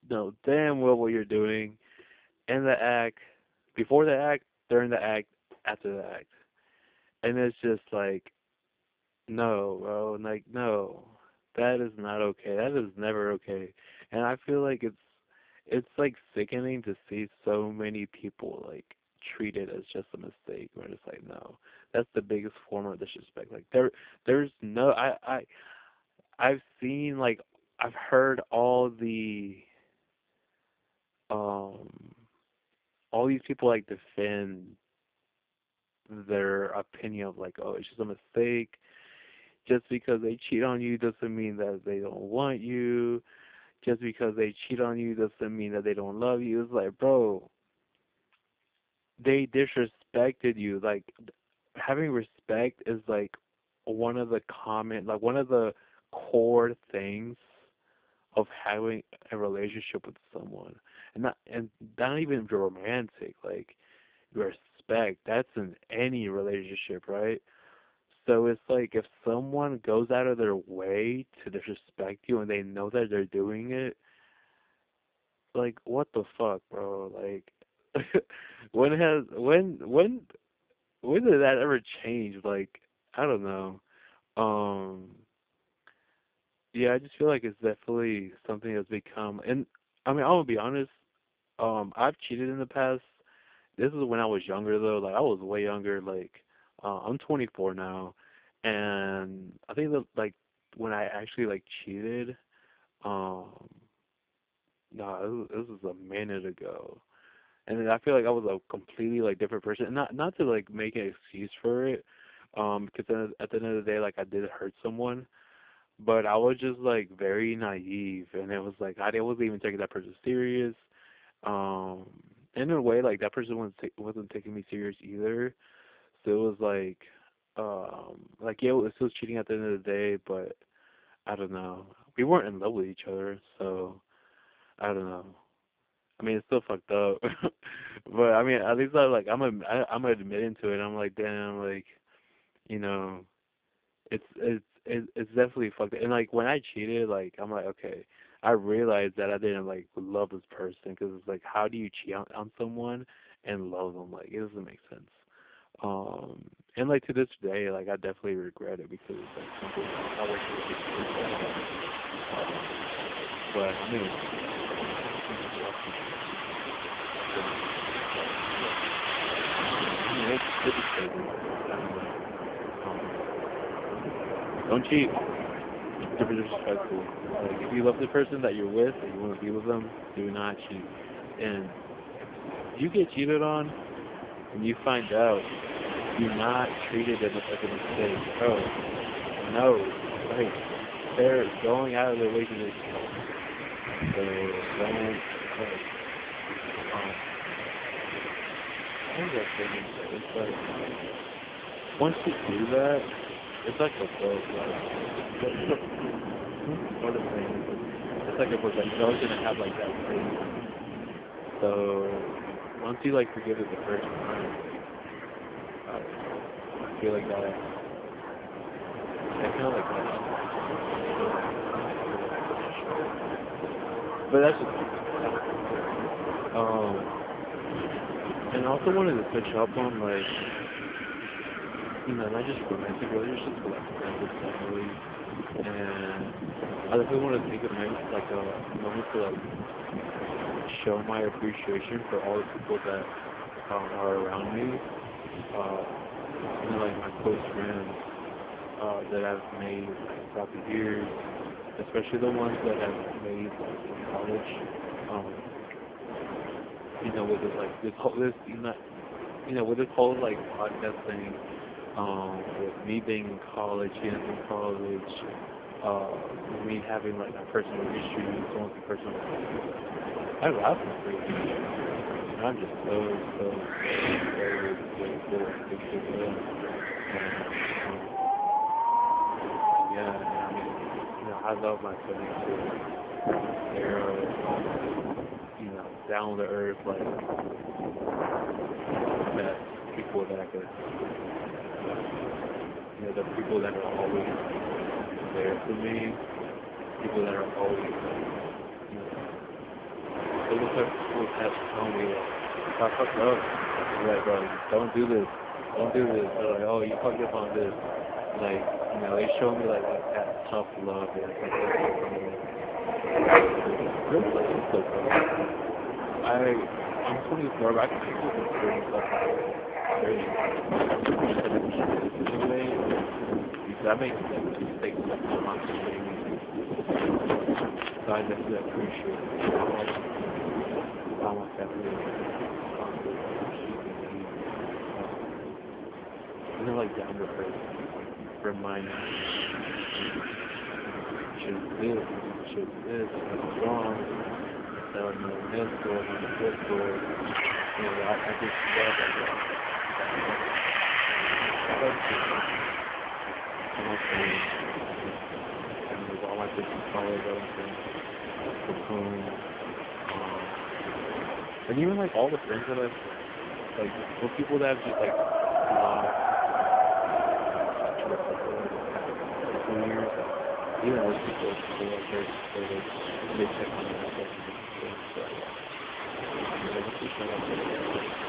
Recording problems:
phone-call audio; poor line
wind in the background; loud; from 2:40 on; 2 dB below the speech

